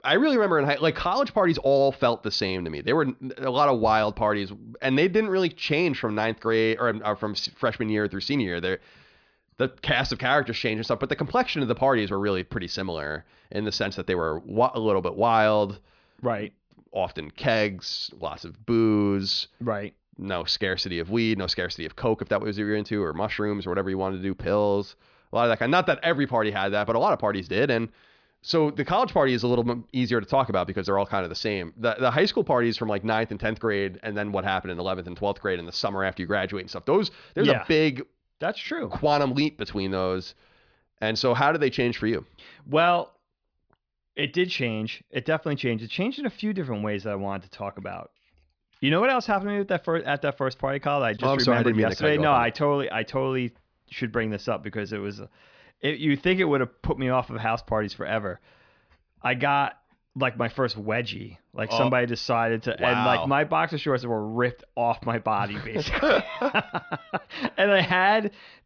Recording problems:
high frequencies cut off; noticeable; nothing above 5.5 kHz

